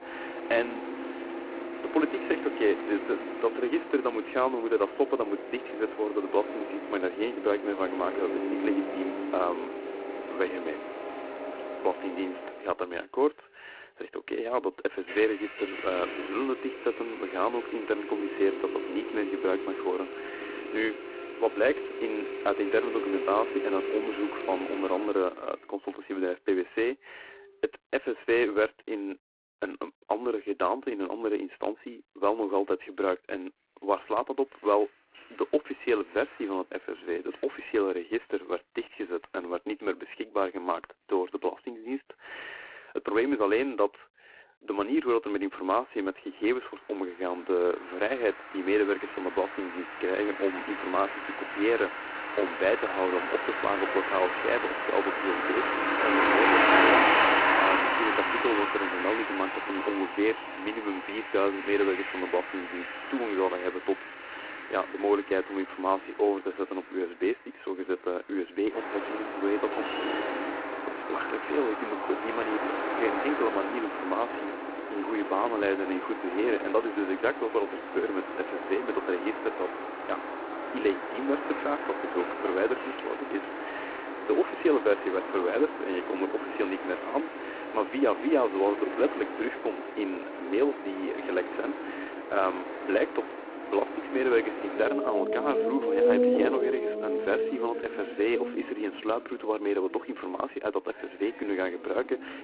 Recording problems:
phone-call audio; poor line; nothing above 4 kHz
traffic noise; loud; throughout; 2 dB below the speech

